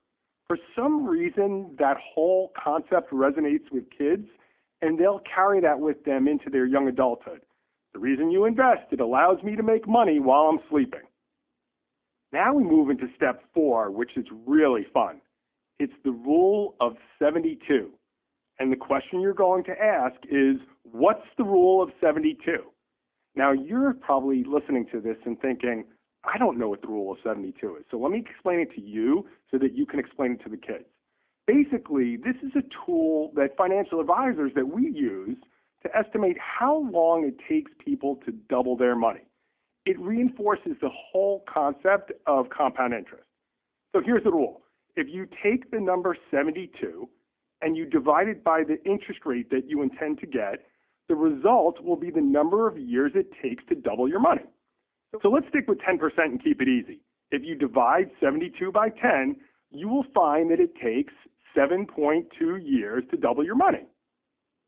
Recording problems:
phone-call audio; nothing above 3 kHz

